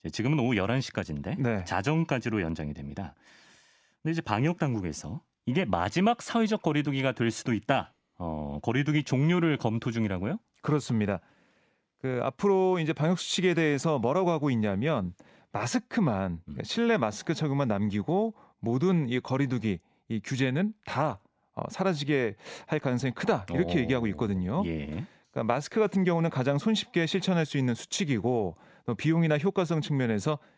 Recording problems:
high frequencies cut off; noticeable; nothing above 8 kHz

